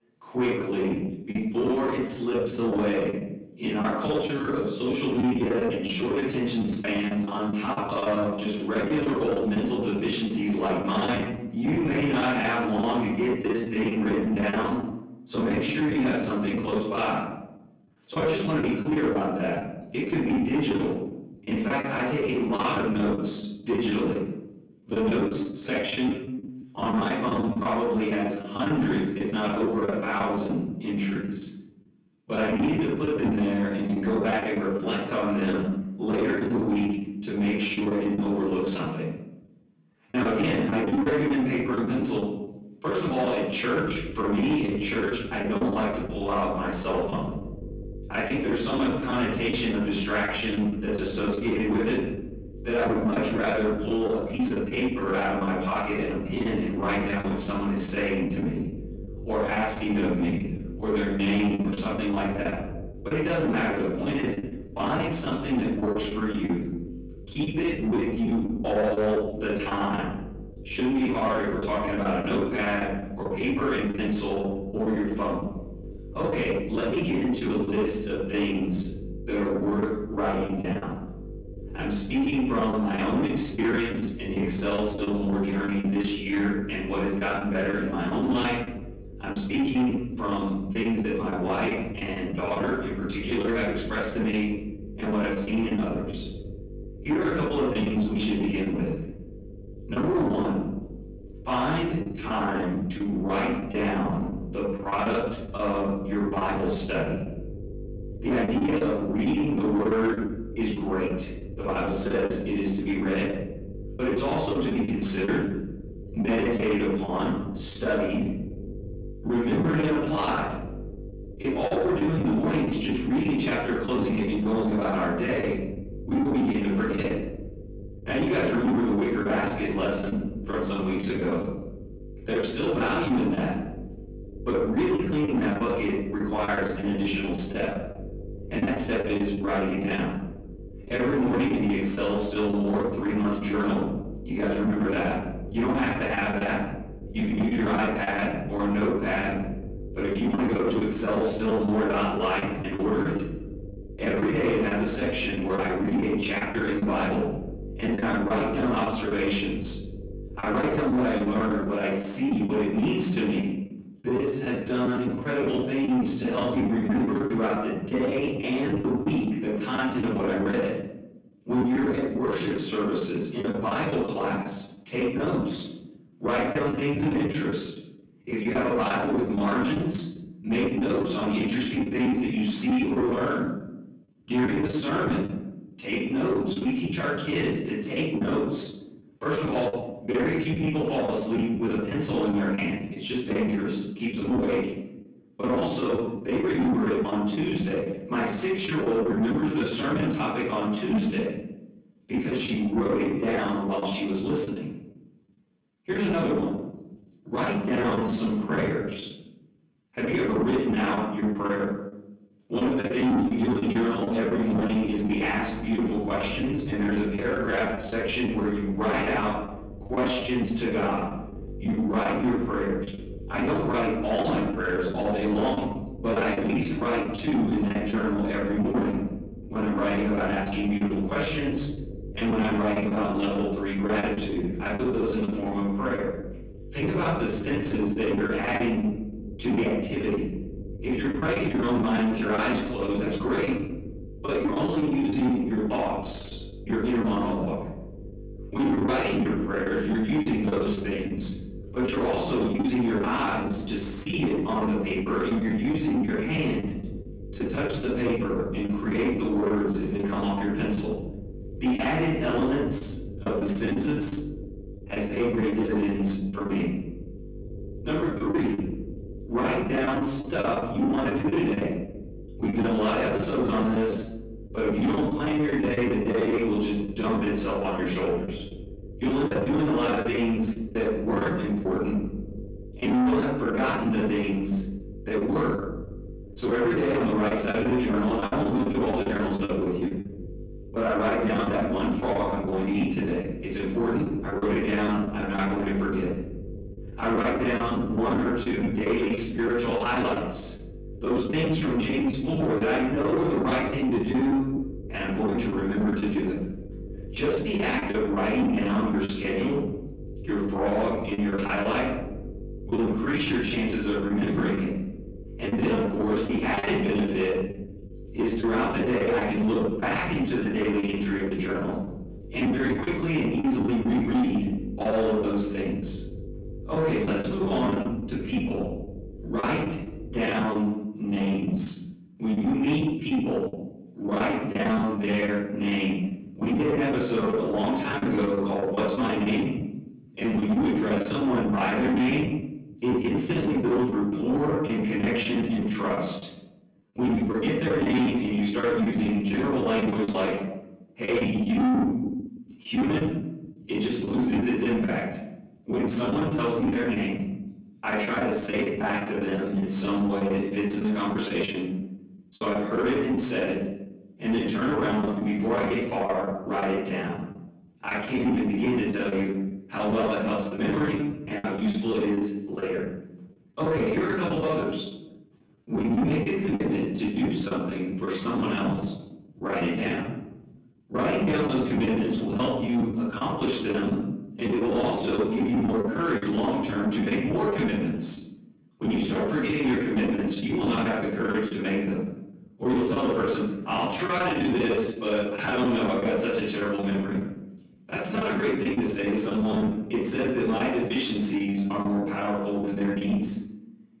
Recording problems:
off-mic speech; far
high frequencies cut off; severe; nothing above 4 kHz
room echo; noticeable; dies away in 0.8 s
distortion; slight; 10 dB below the speech
electrical hum; noticeable; from 44 s to 2:42 and from 3:35 to 5:30; 50 Hz, 20 dB below the speech
choppy; very; 15% of the speech affected

